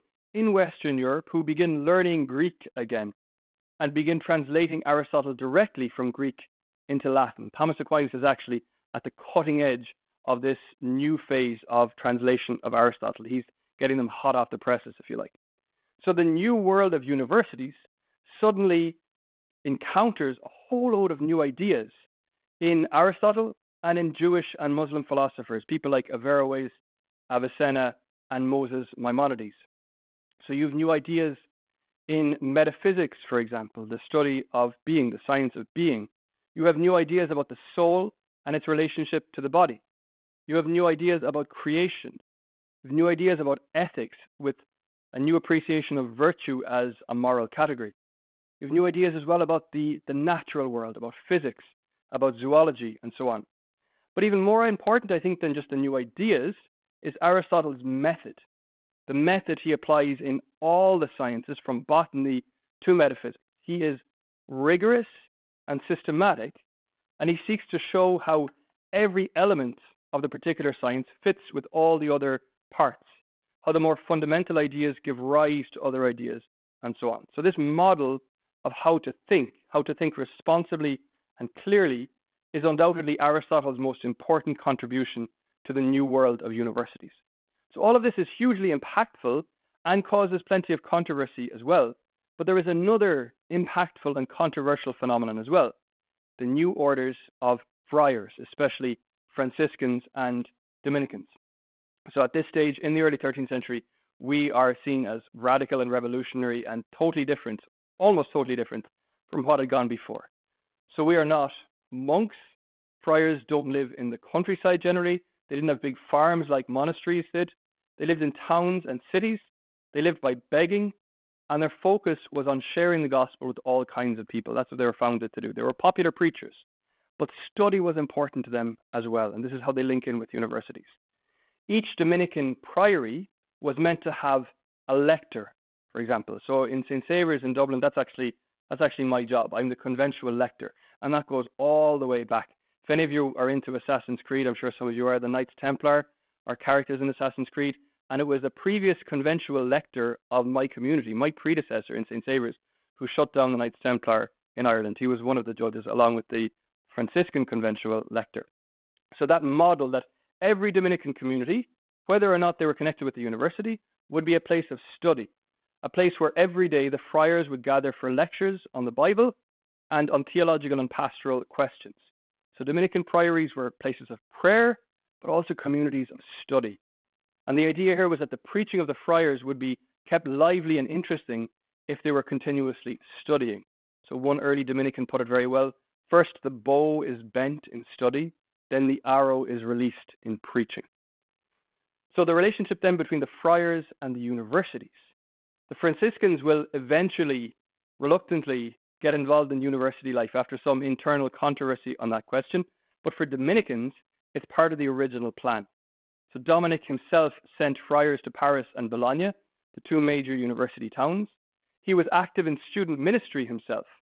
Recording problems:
phone-call audio; nothing above 3.5 kHz

